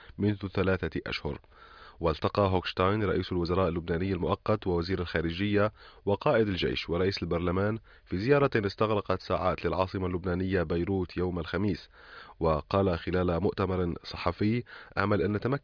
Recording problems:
high frequencies cut off; noticeable; nothing above 5.5 kHz

